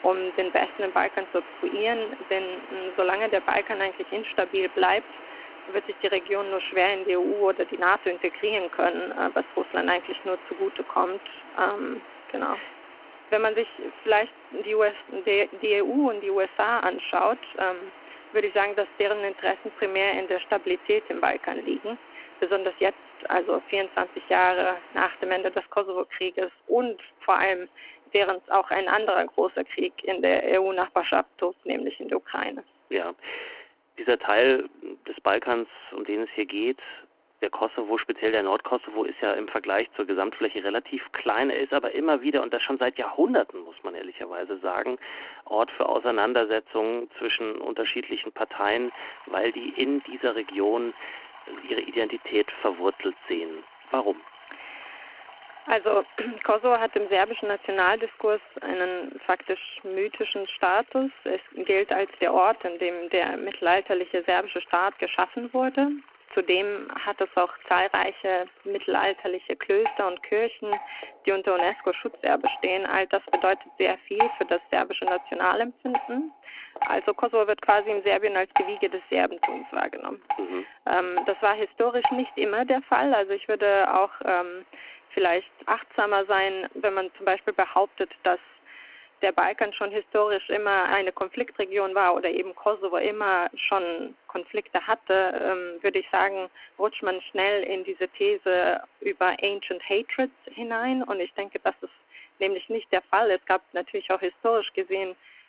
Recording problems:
phone-call audio
rain or running water; noticeable; throughout; 15 dB below the speech

